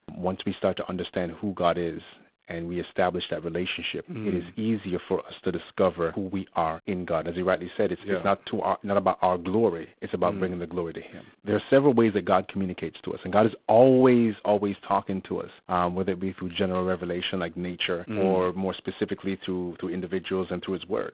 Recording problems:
phone-call audio; poor line

